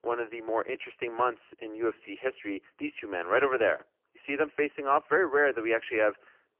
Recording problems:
phone-call audio; poor line; nothing above 3 kHz
thin; very; fading below 400 Hz

